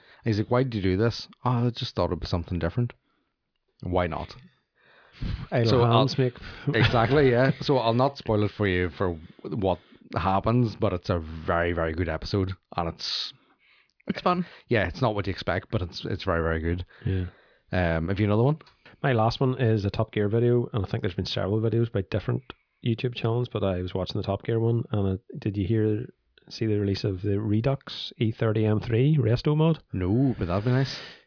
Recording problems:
high frequencies cut off; noticeable; nothing above 5.5 kHz

